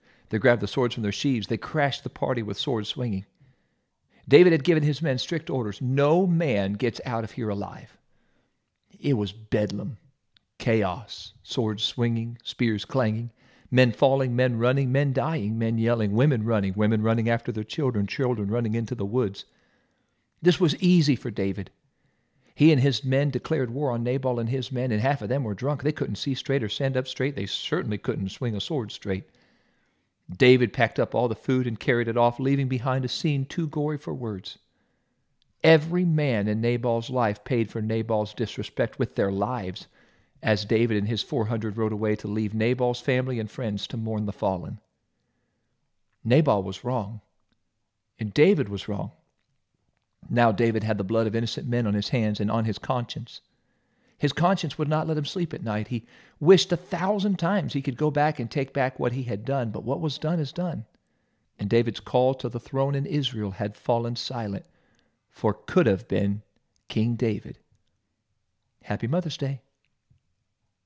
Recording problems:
high frequencies cut off; noticeable; nothing above 8 kHz

